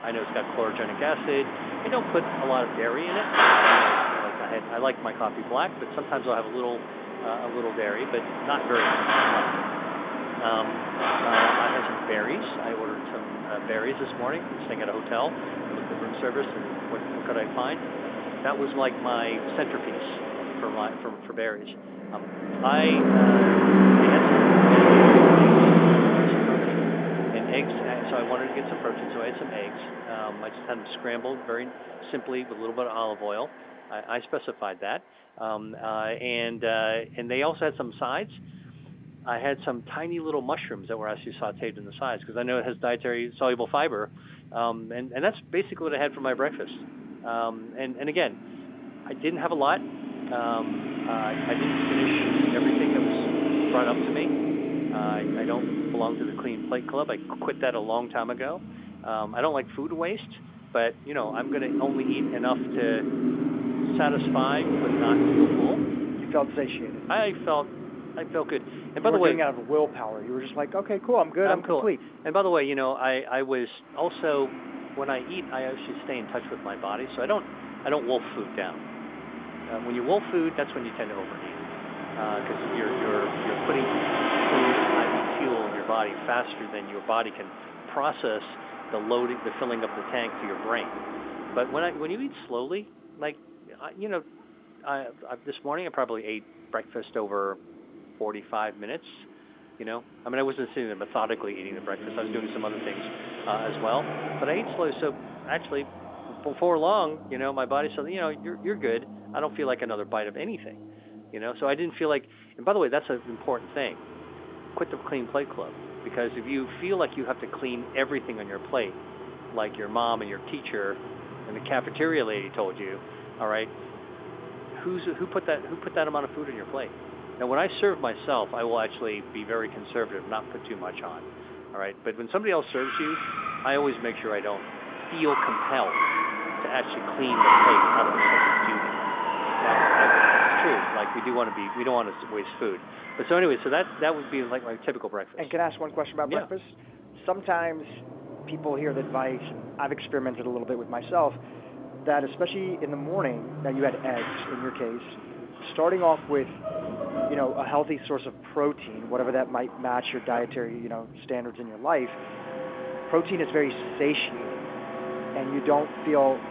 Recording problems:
phone-call audio
traffic noise; very loud; throughout; 4 dB above the speech

